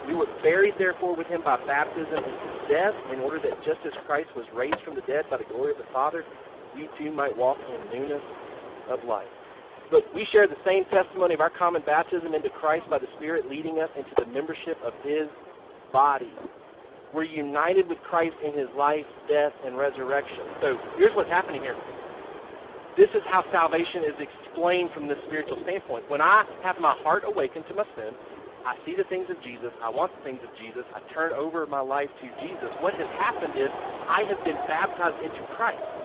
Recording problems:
phone-call audio; poor line
wind in the background; noticeable; throughout; 15 dB below the speech

